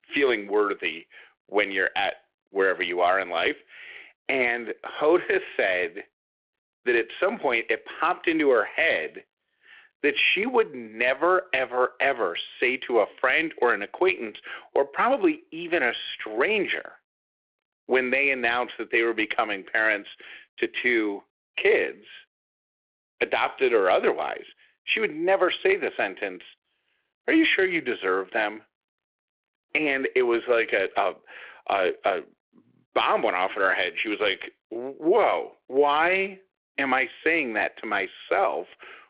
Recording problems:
phone-call audio

